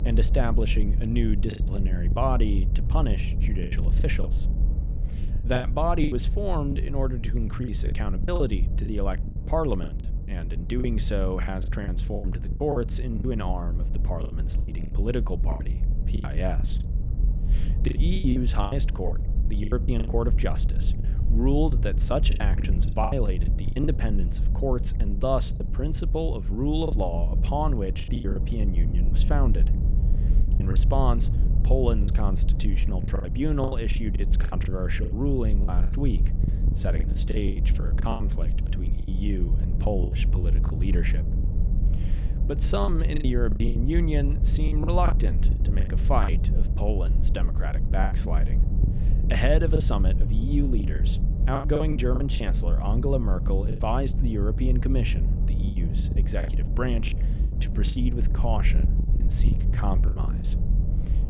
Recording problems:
high frequencies cut off; severe; nothing above 4 kHz
low rumble; noticeable; throughout; 10 dB below the speech
choppy; very; 12% of the speech affected

